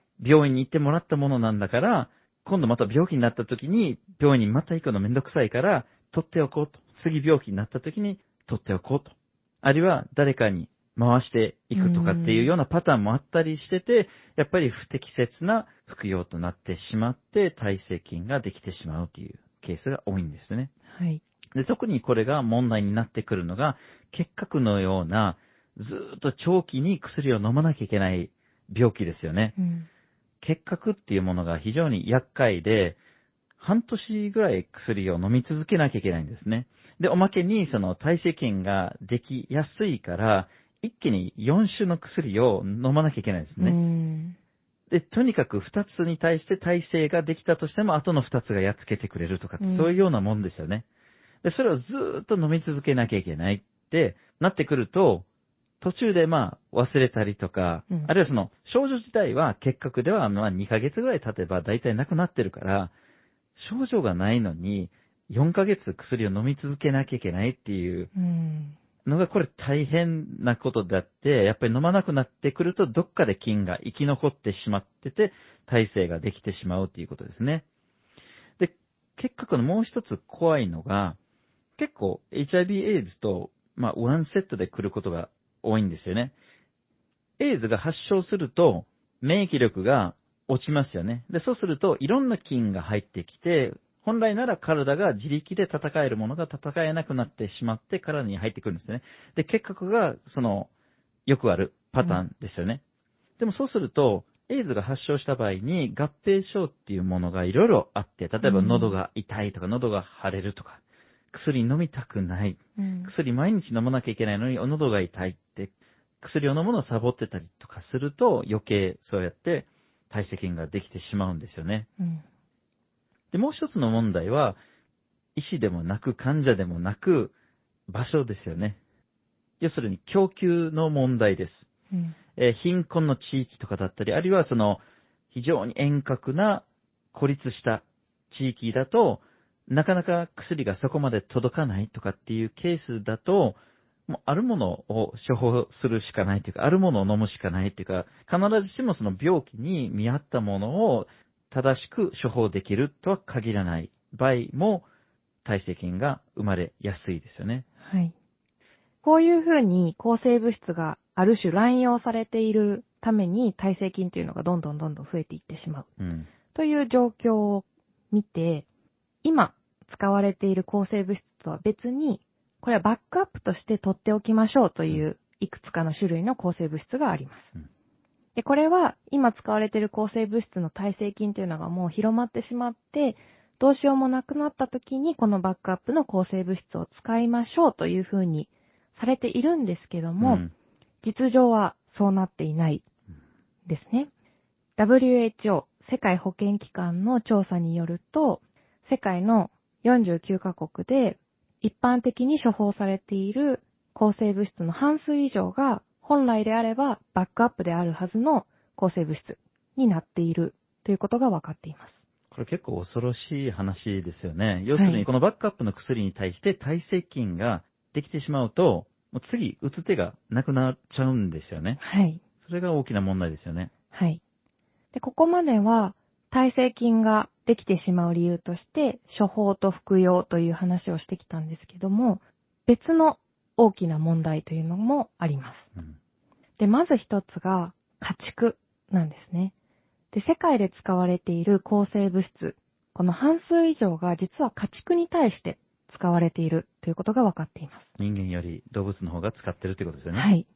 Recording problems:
high frequencies cut off; severe; nothing above 4 kHz
garbled, watery; slightly

